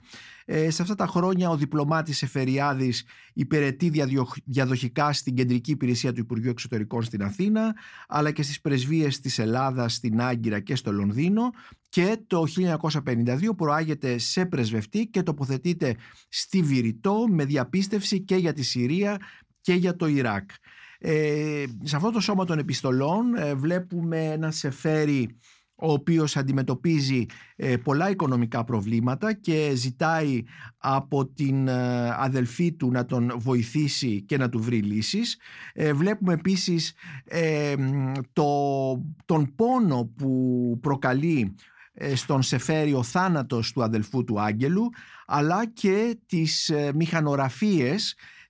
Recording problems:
high frequencies cut off; noticeable; nothing above 8 kHz

